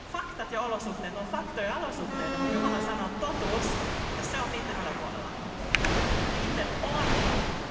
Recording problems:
room echo; noticeable; dies away in 2.6 s
high frequencies cut off; noticeable; nothing above 8 kHz
off-mic speech; somewhat distant
wind noise on the microphone; heavy; 1 dB above the speech
traffic noise; loud; throughout; 6 dB below the speech
alarm; loud; from 2 to 3.5 s; peak 6 dB above the speech
keyboard typing; loud; at 5.5 s; peak 6 dB above the speech

